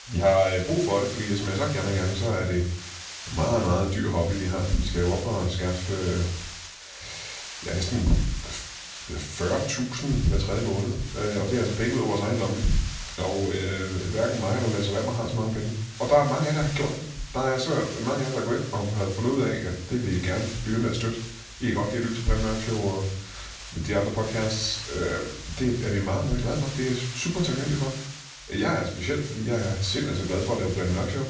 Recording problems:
off-mic speech; far
high frequencies cut off; noticeable; nothing above 8 kHz
room echo; slight; dies away in 0.5 s
hiss; noticeable; throughout; 10 dB below the speech

